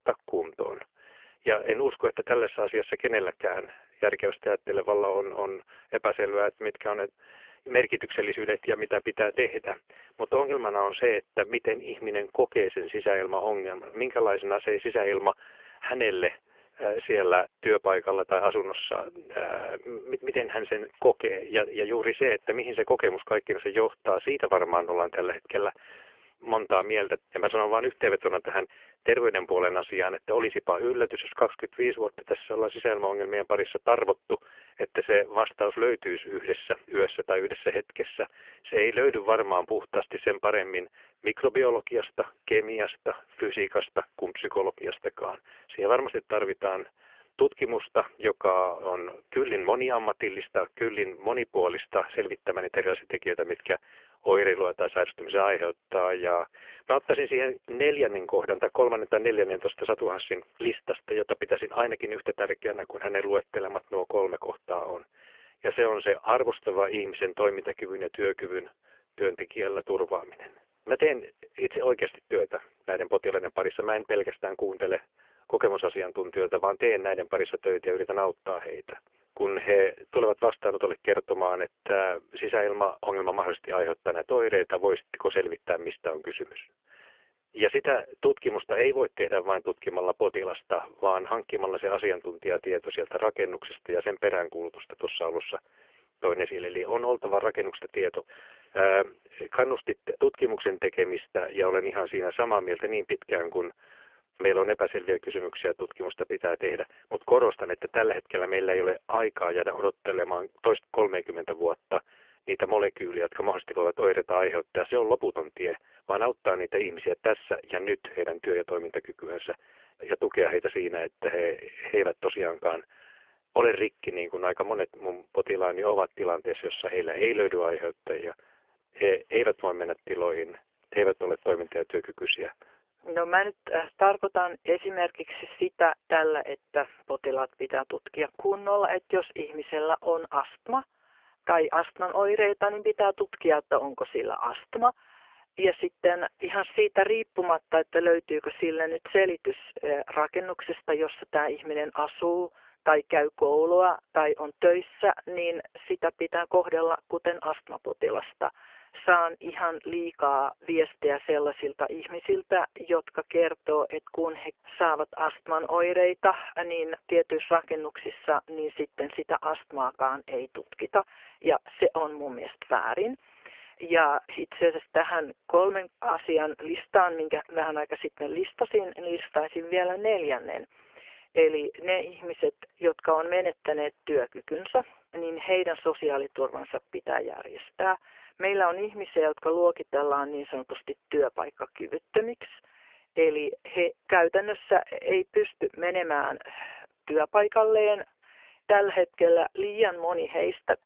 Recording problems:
phone-call audio; poor line; nothing above 3 kHz

